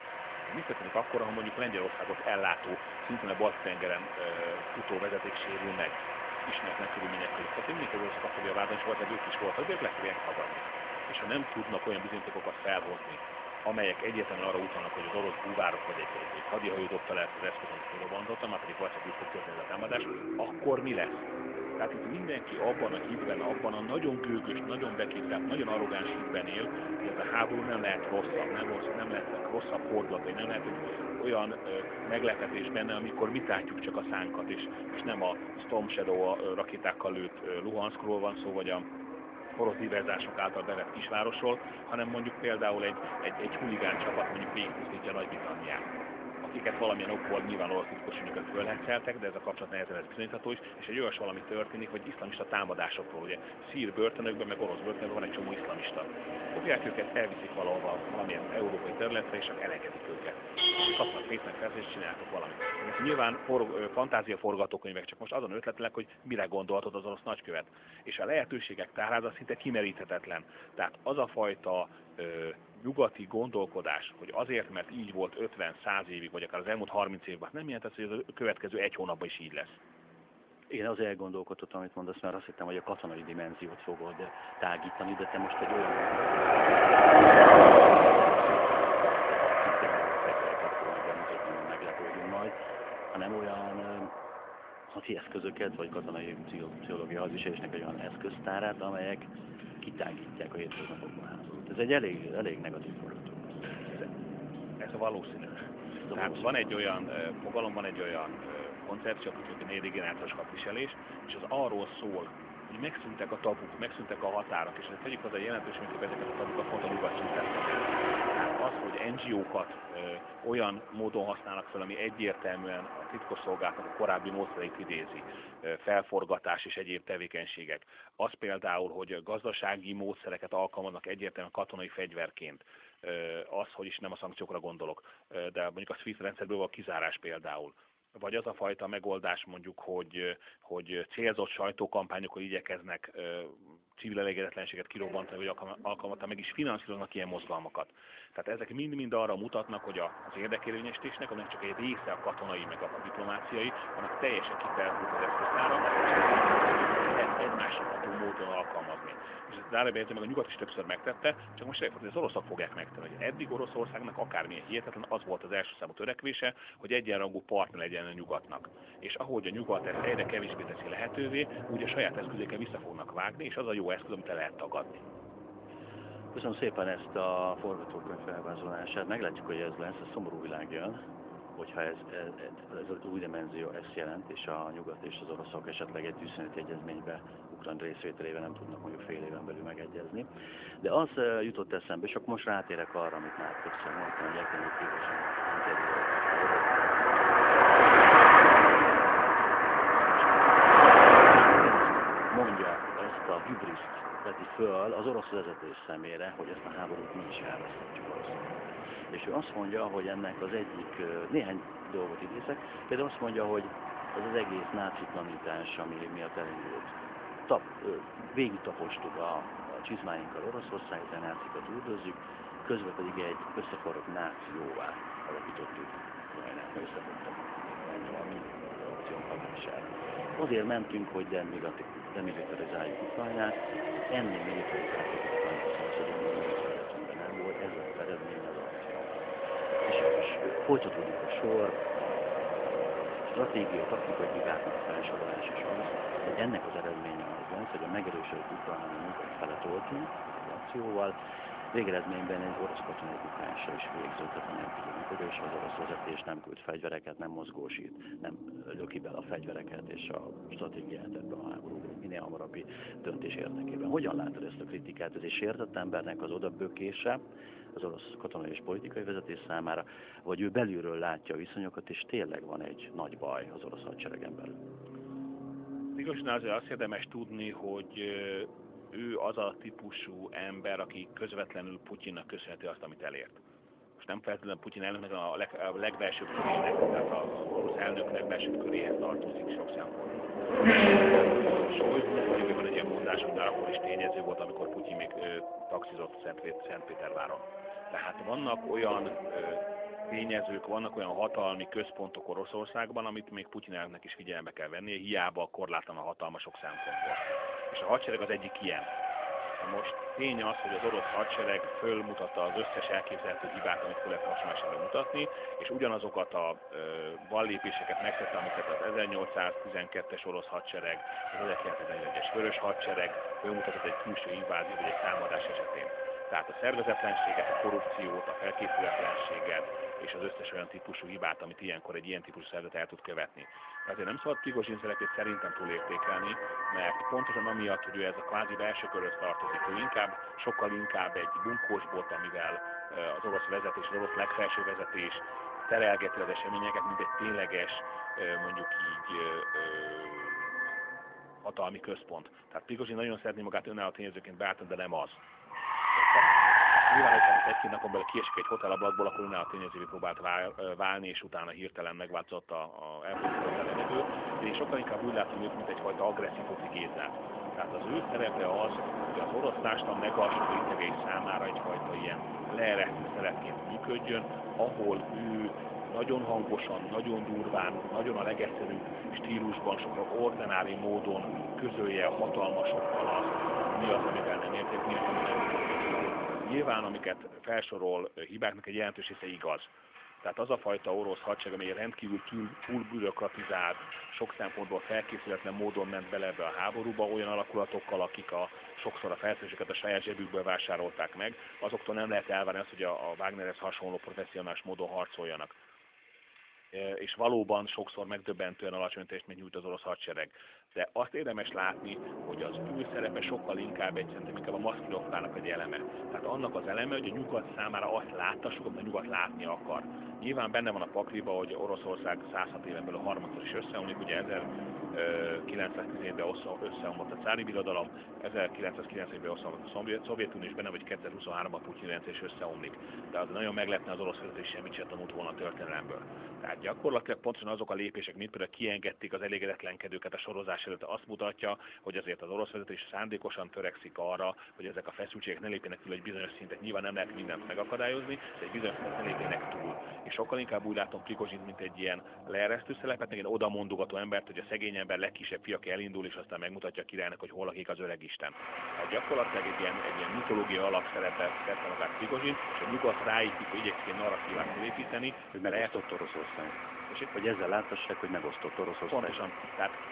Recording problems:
phone-call audio; nothing above 3.5 kHz
traffic noise; very loud; throughout; 5 dB above the speech

